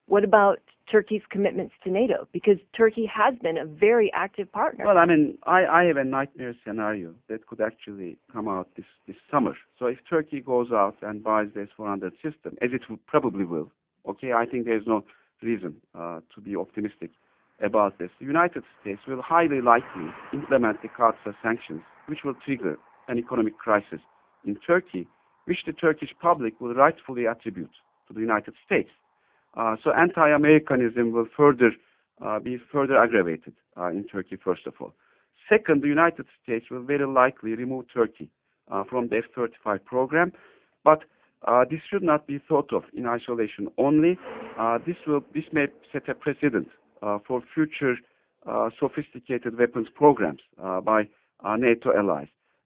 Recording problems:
phone-call audio; poor line
traffic noise; faint; throughout; 25 dB below the speech

